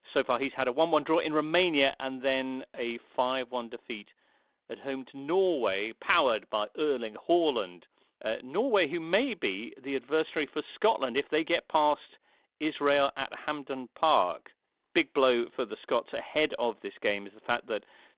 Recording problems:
phone-call audio

